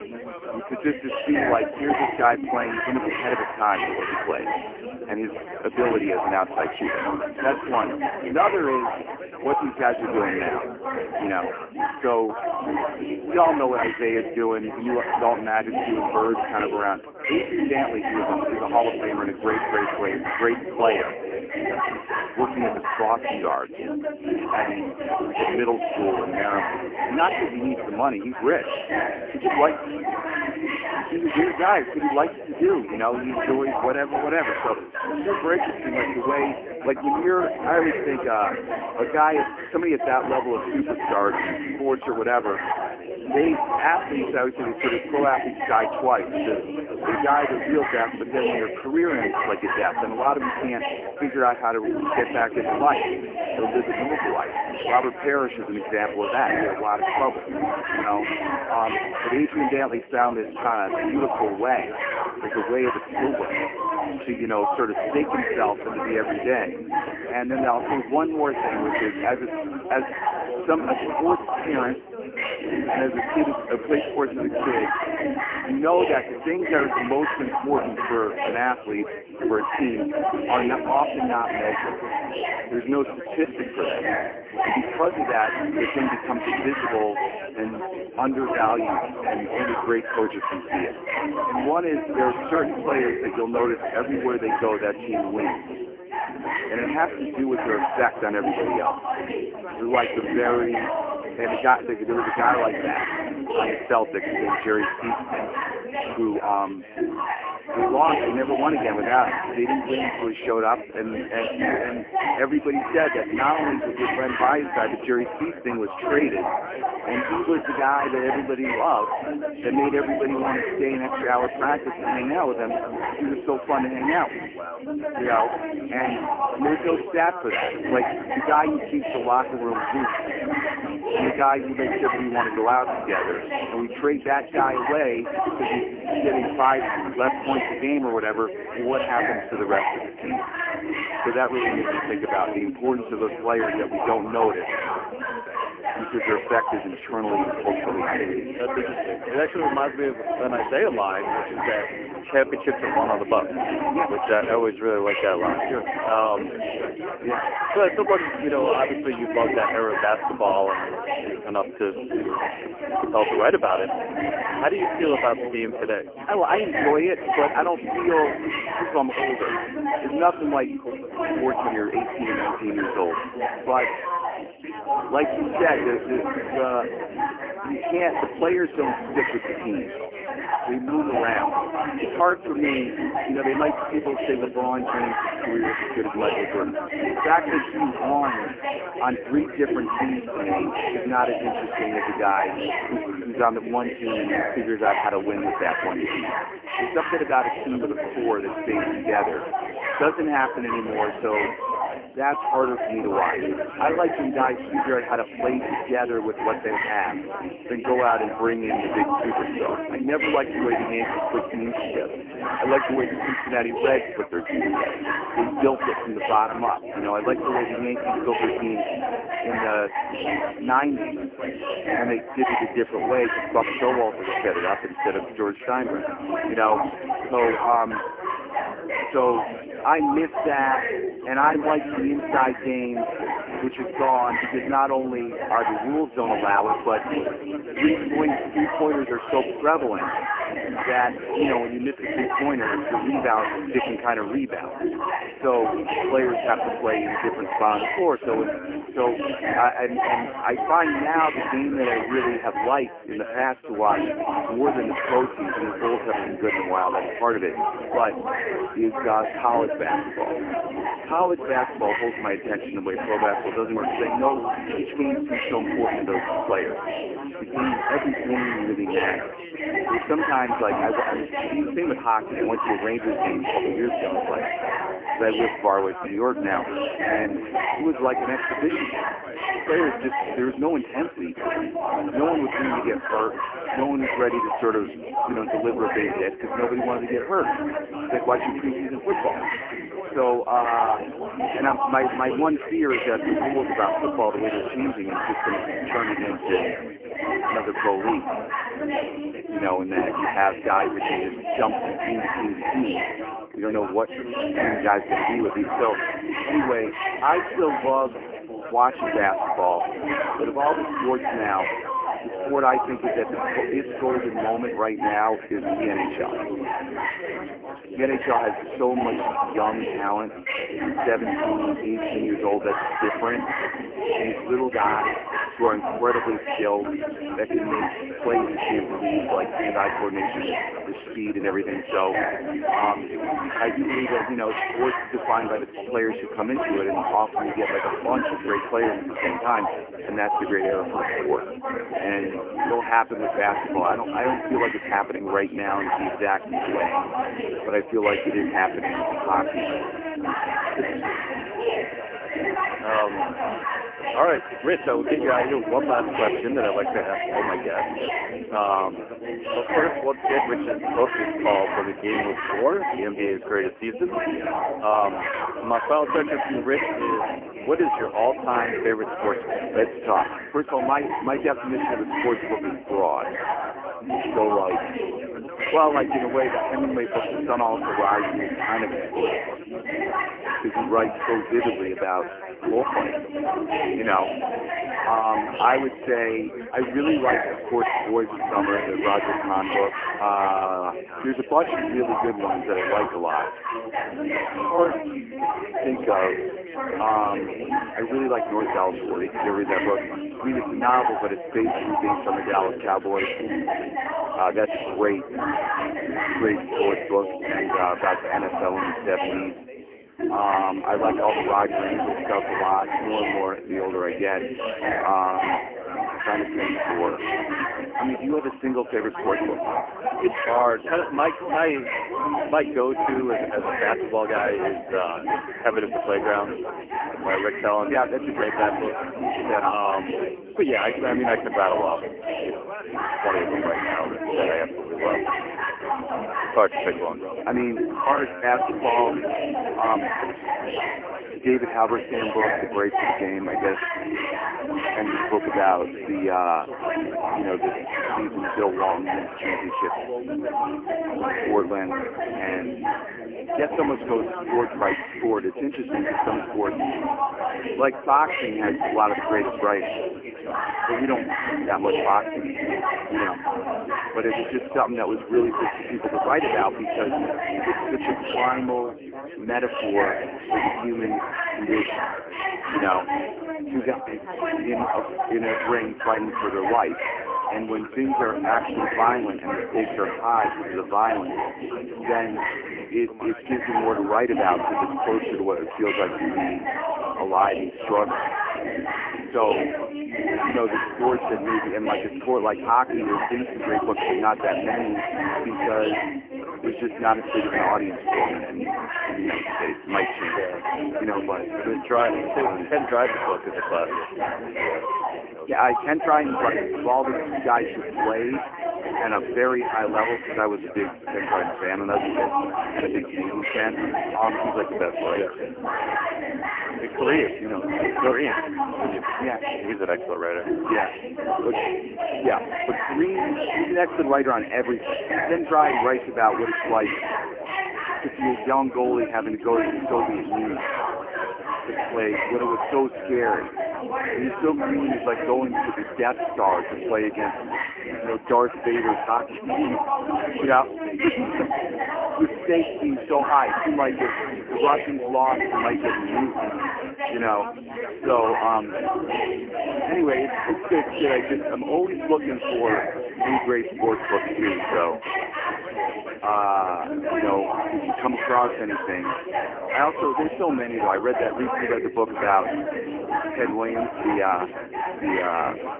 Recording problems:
phone-call audio; poor line
chatter from many people; loud; throughout; 3 dB below the speech
alarm; faint; from 5:49 to 5:55; peak 10 dB below the speech

